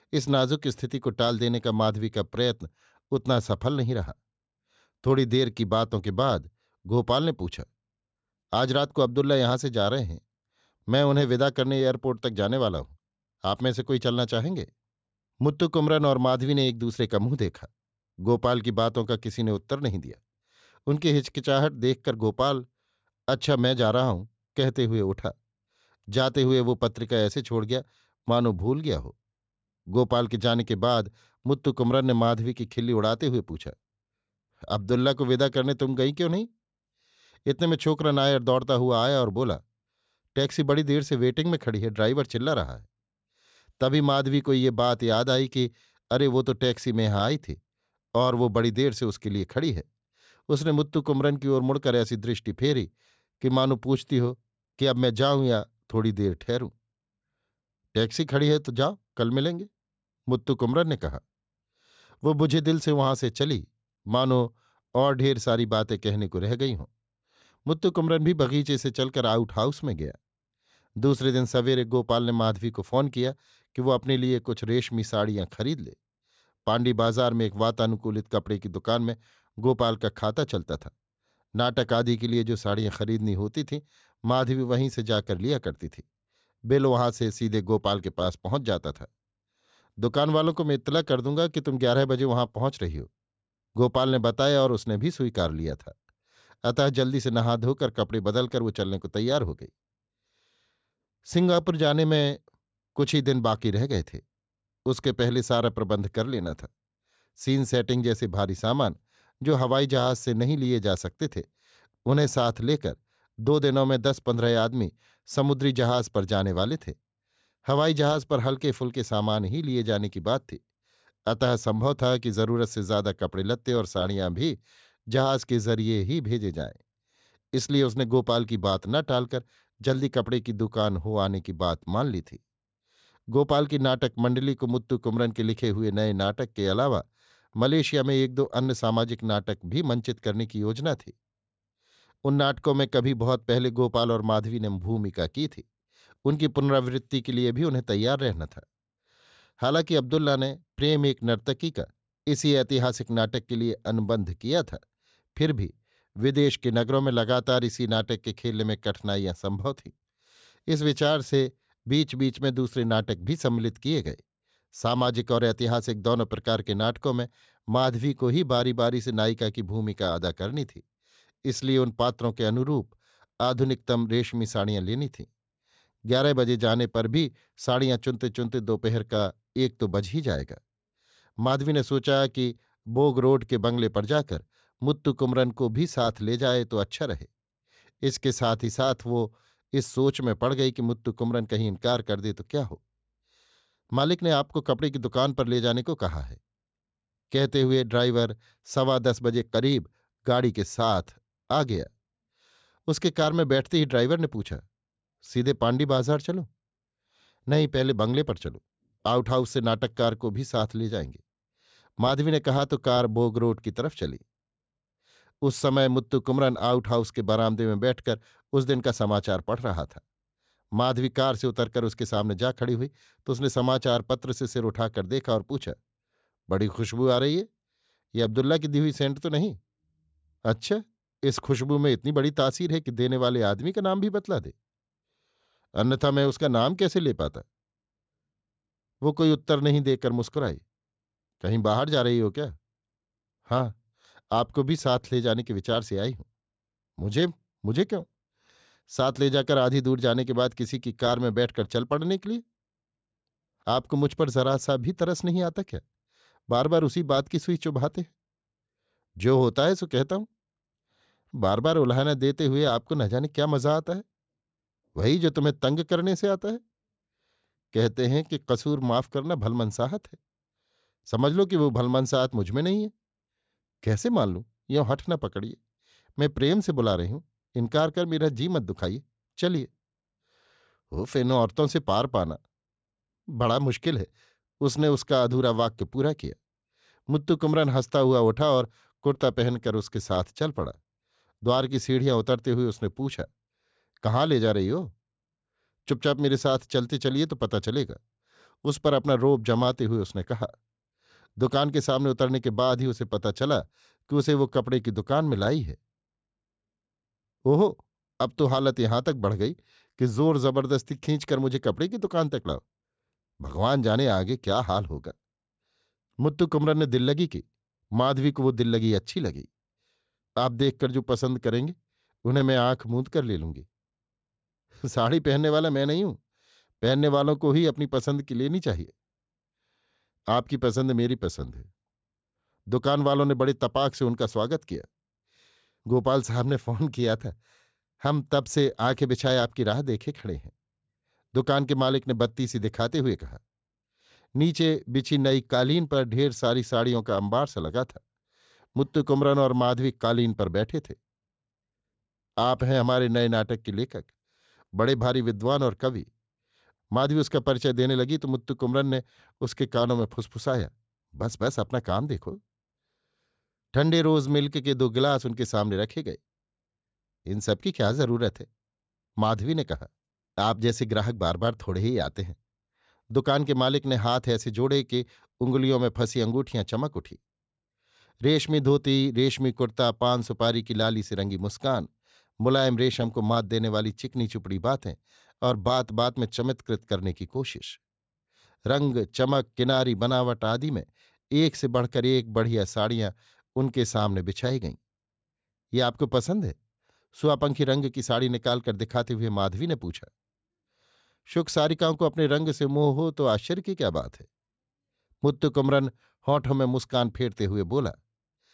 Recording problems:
high frequencies cut off; noticeable; nothing above 8 kHz

